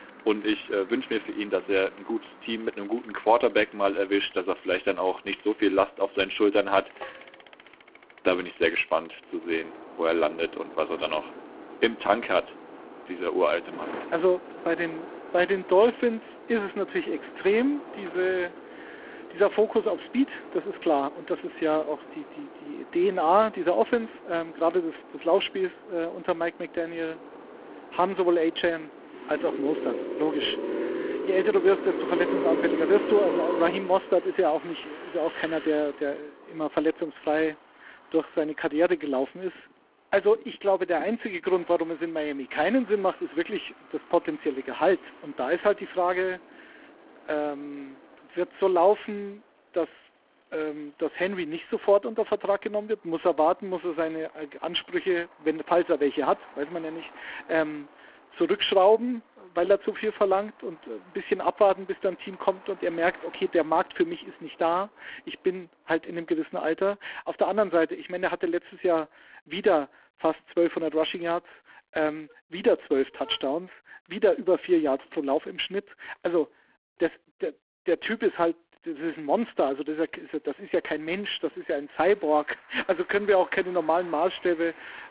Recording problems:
phone-call audio; poor line
traffic noise; noticeable; throughout; 10 dB below the speech

